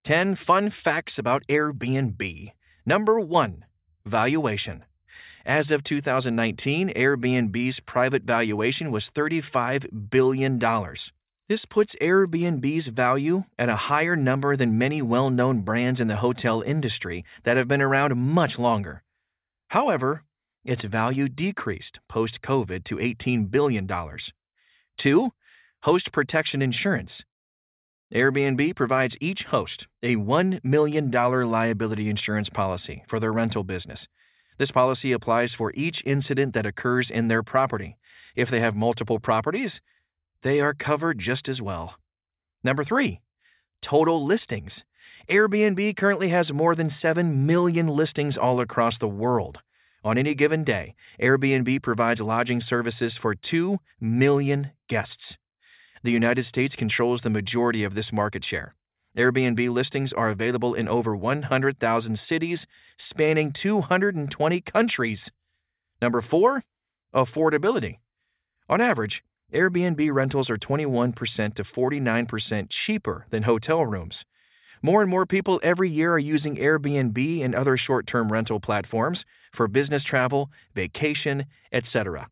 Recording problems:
high frequencies cut off; severe; nothing above 4 kHz

